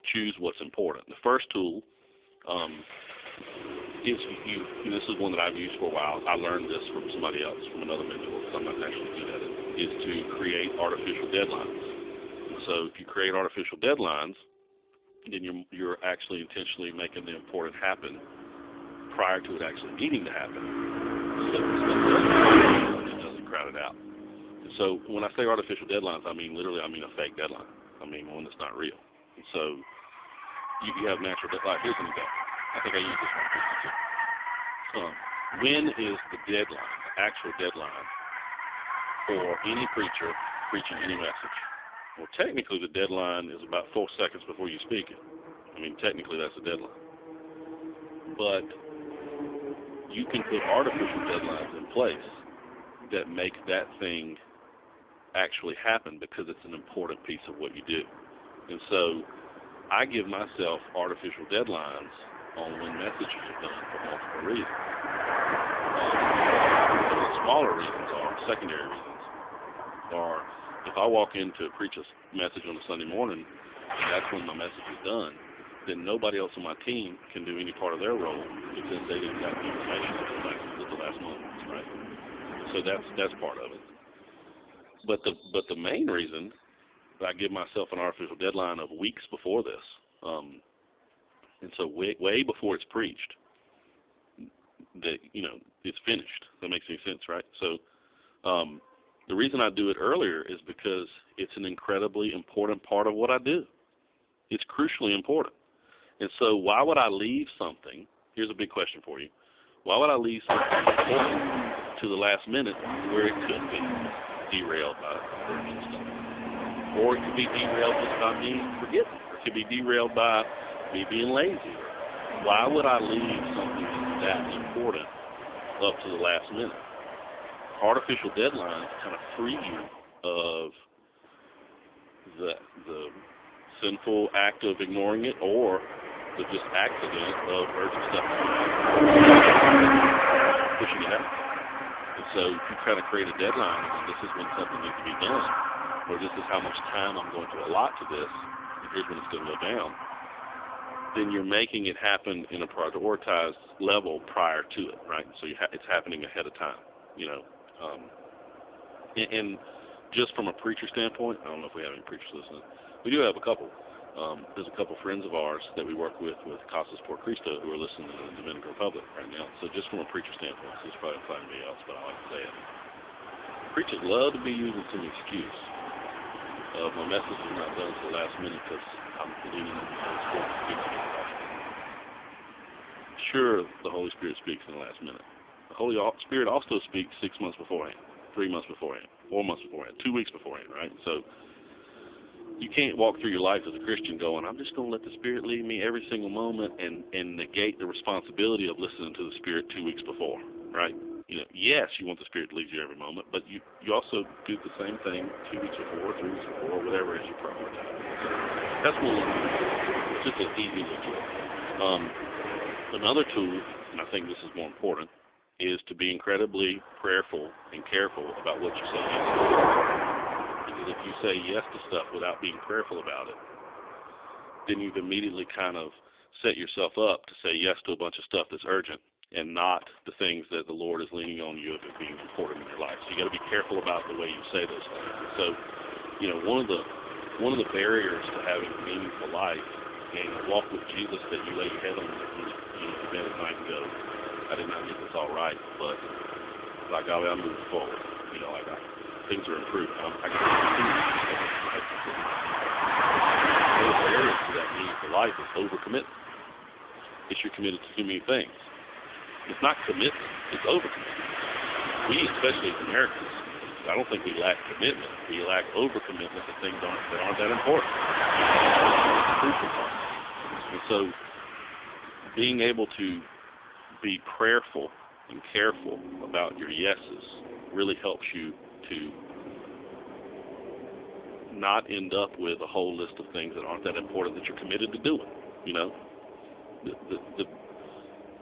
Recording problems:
phone-call audio; poor line; nothing above 3.5 kHz
traffic noise; very loud; throughout; as loud as the speech

